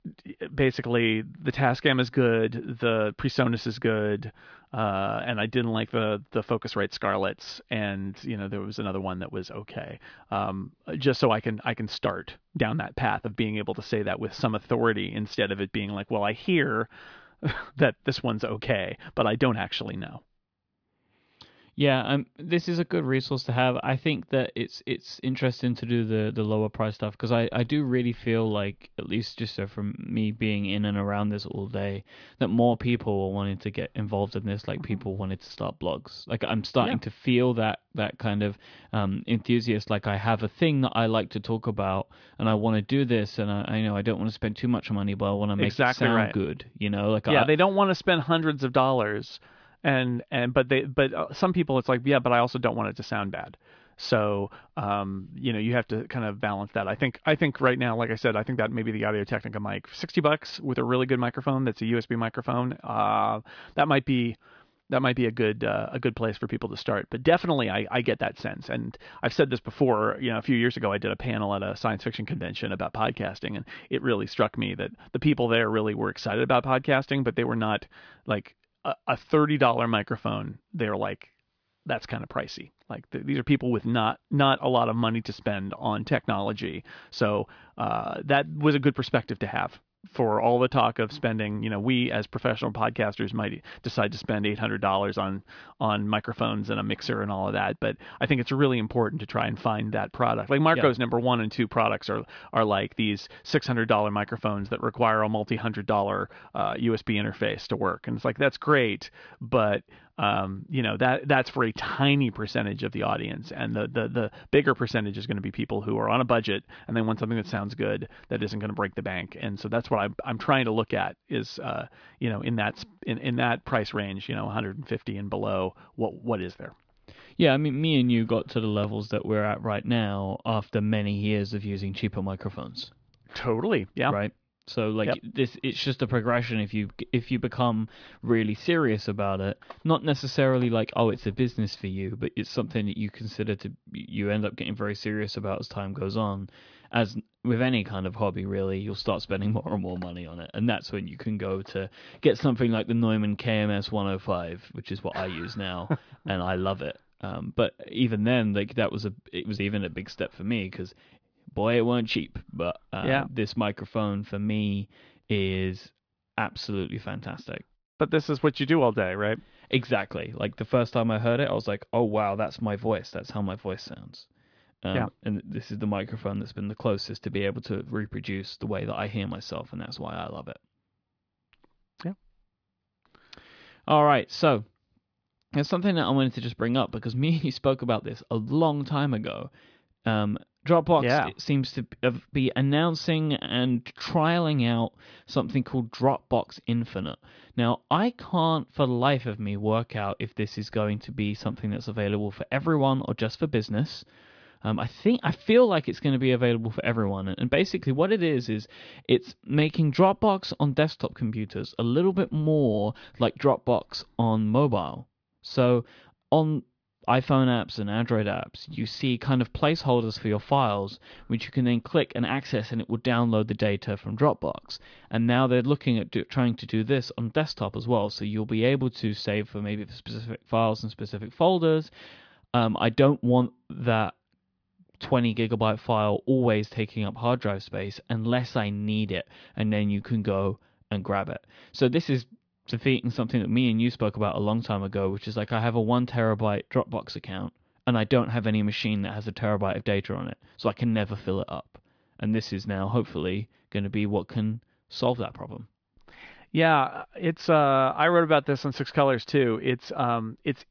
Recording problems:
high frequencies cut off; noticeable; nothing above 5.5 kHz

